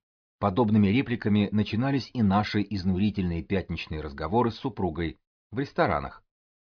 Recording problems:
high frequencies cut off; noticeable; nothing above 5.5 kHz

